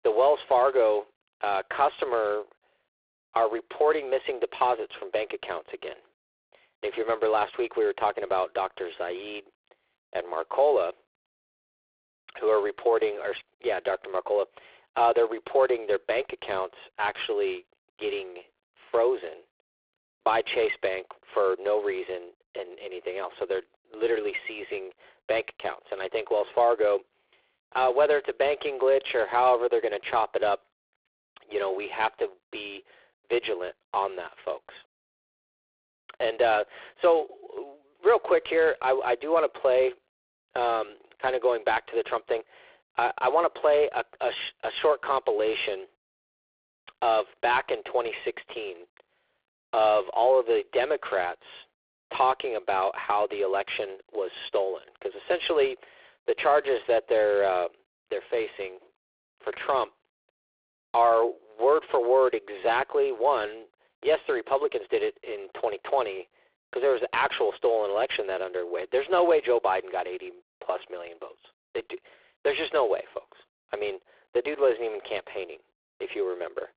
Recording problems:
phone-call audio; poor line

